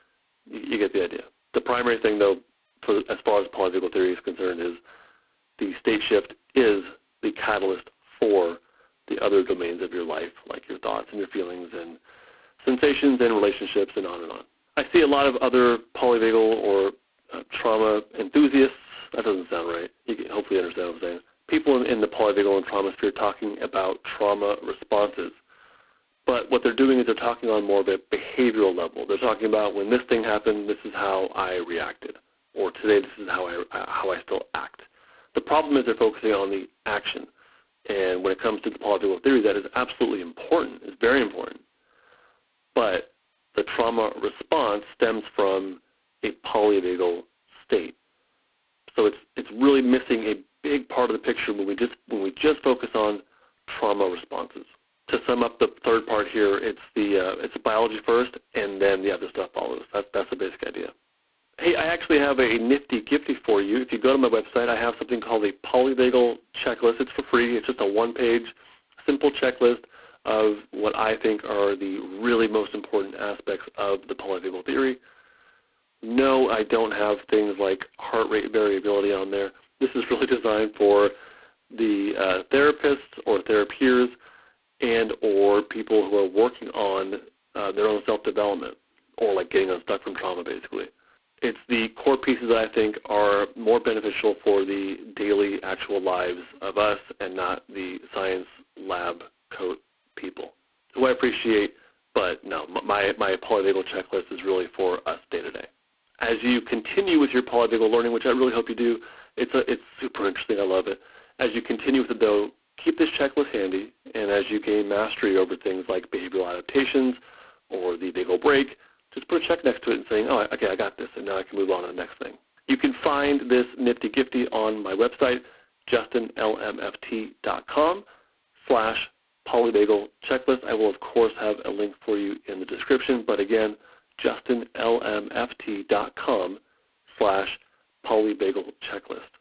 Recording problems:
phone-call audio; poor line; nothing above 4 kHz

